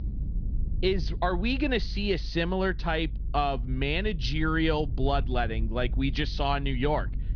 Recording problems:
high frequencies cut off; noticeable; nothing above 5.5 kHz
low rumble; faint; throughout; 20 dB below the speech

